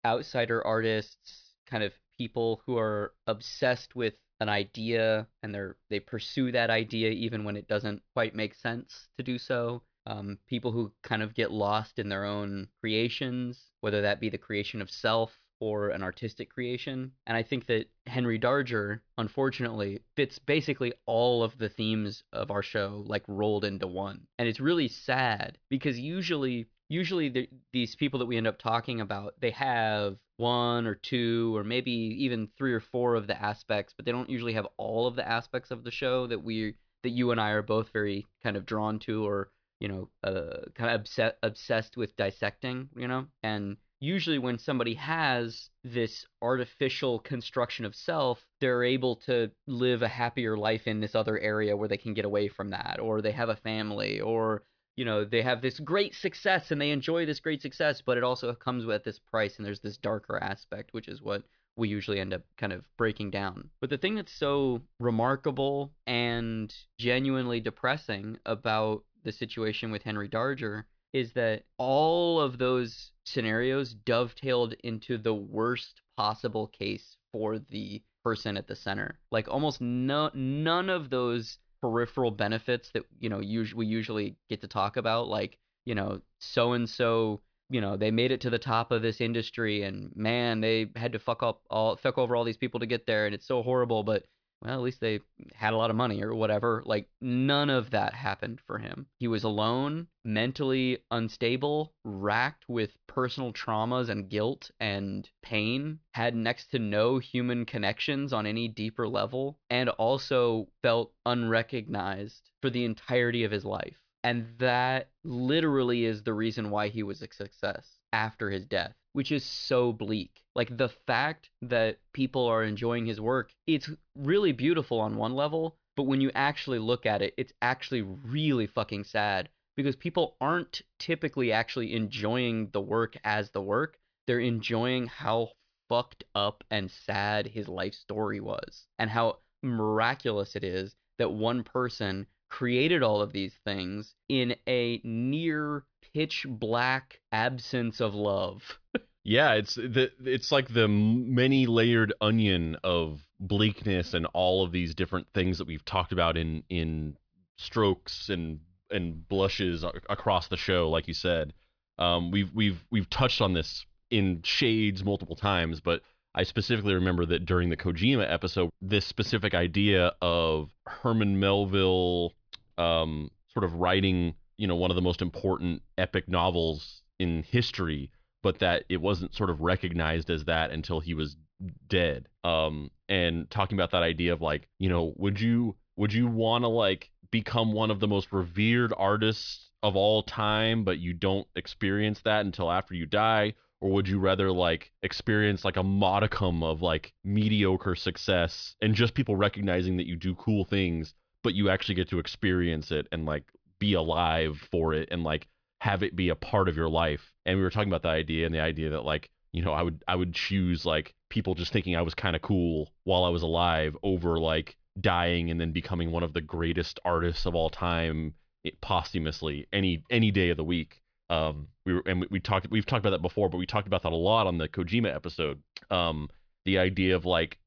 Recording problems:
high frequencies cut off; noticeable; nothing above 5.5 kHz

